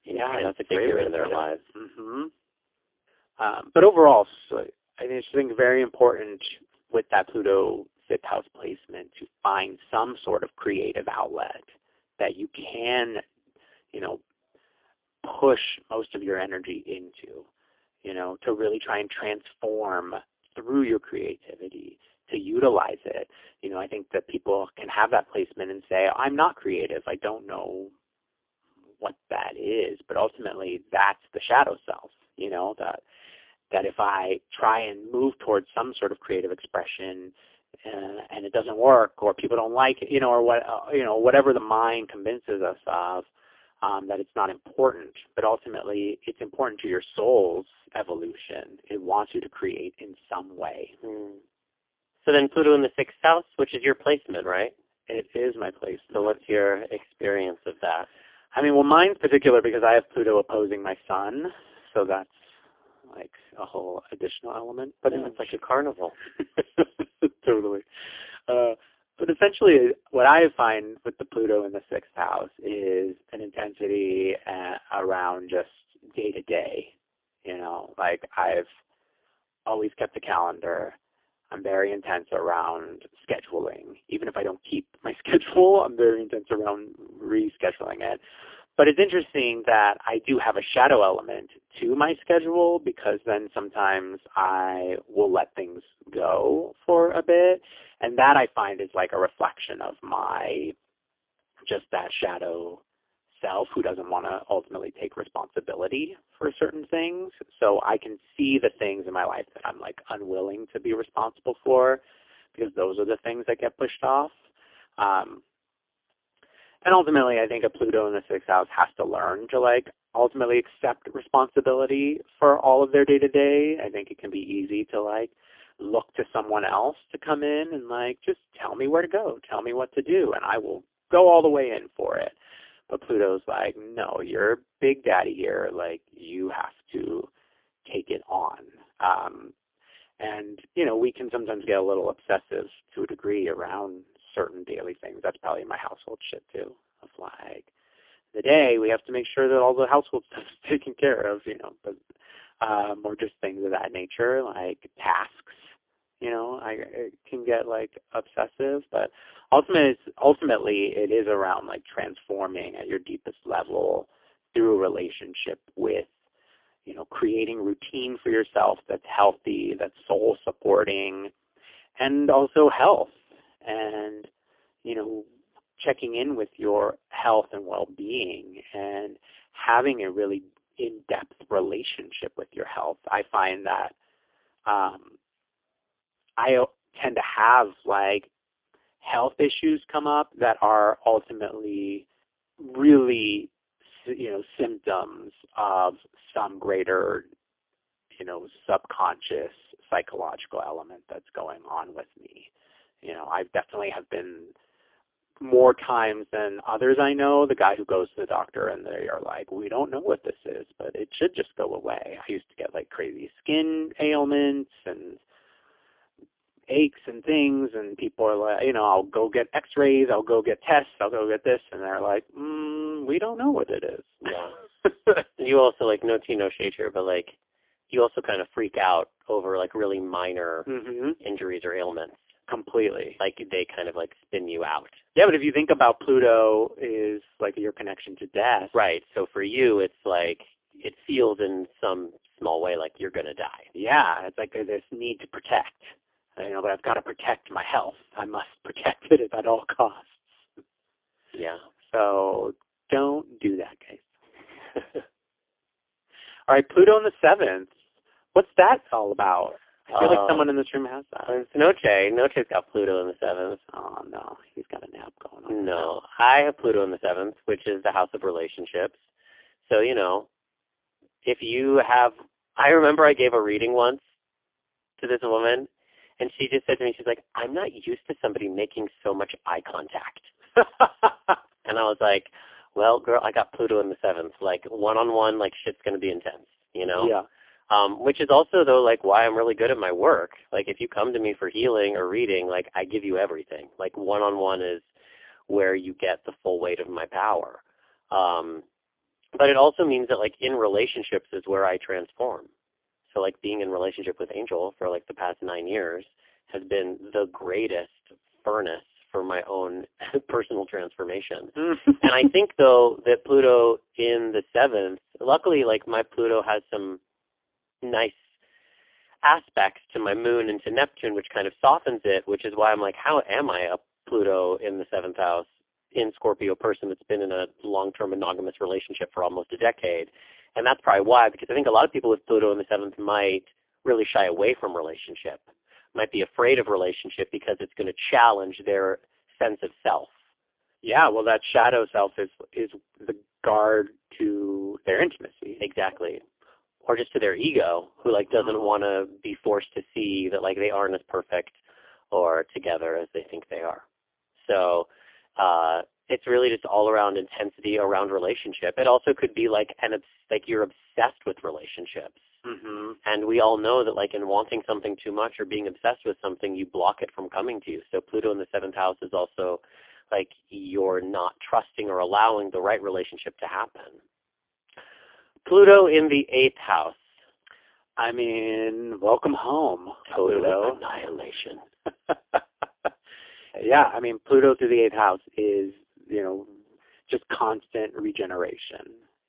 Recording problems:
phone-call audio; poor line; nothing above 3.5 kHz

